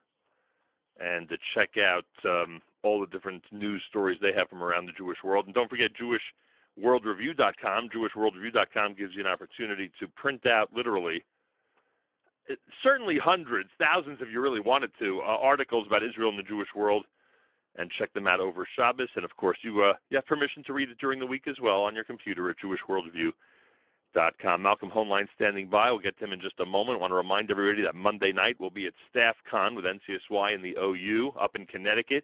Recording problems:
phone-call audio

